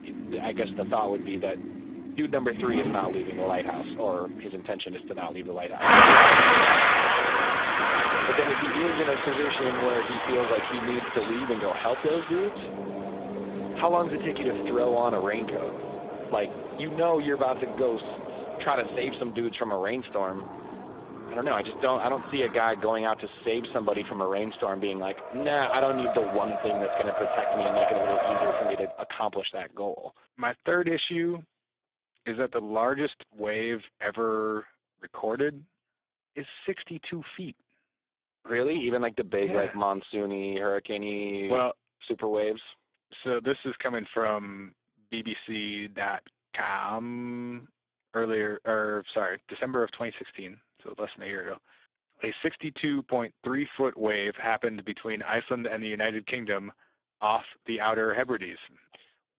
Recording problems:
phone-call audio; poor line
traffic noise; very loud; until 29 s; 5 dB above the speech

